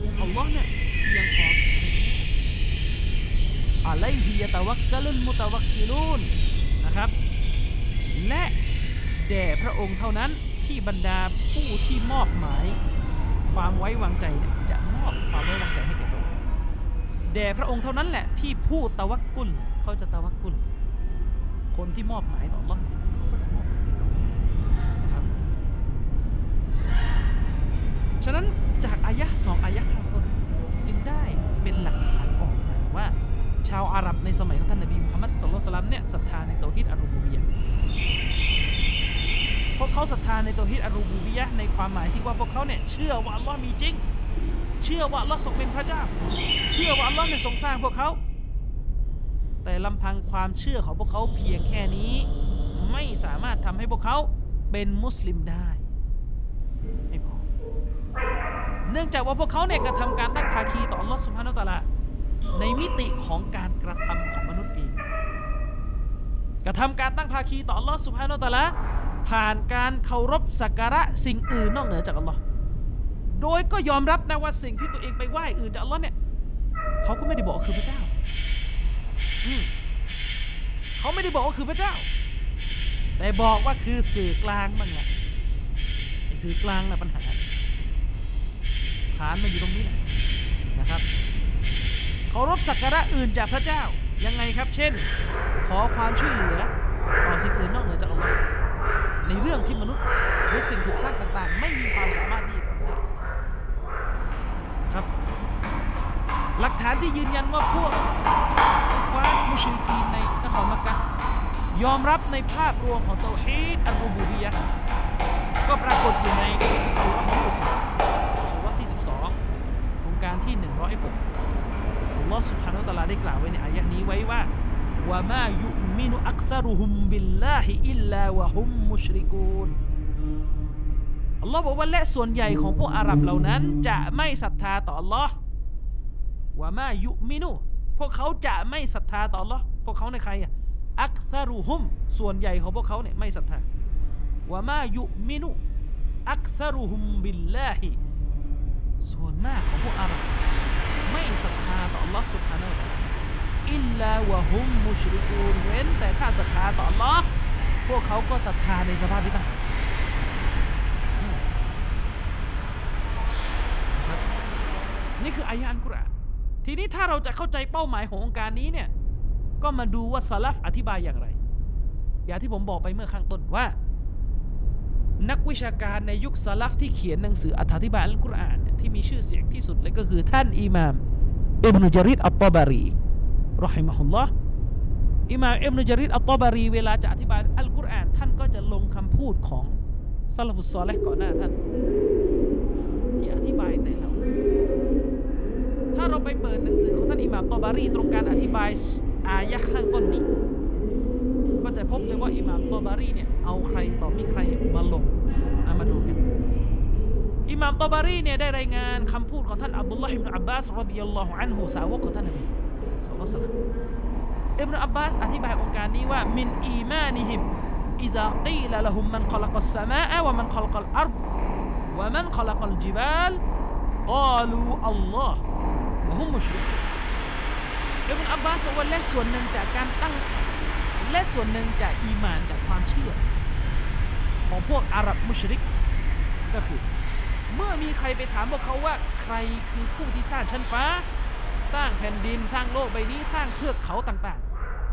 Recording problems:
high frequencies cut off; severe; nothing above 4 kHz
animal sounds; loud; throughout; 2 dB below the speech
low rumble; noticeable; throughout; 20 dB below the speech

